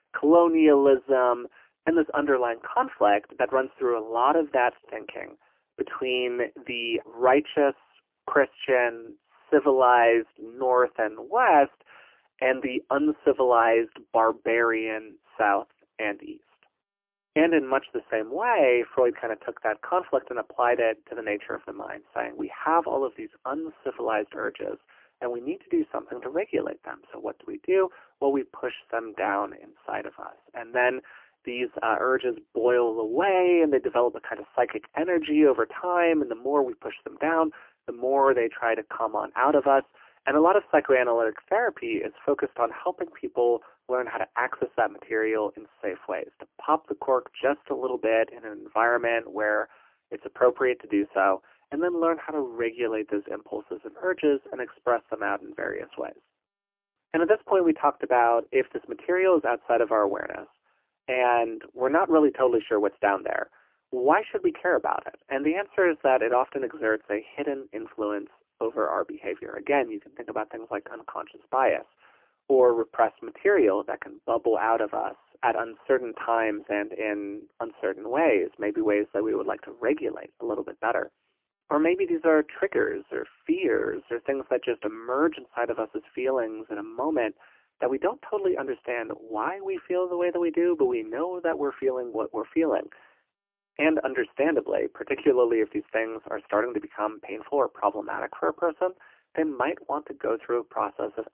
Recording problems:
phone-call audio; poor line; nothing above 3 kHz

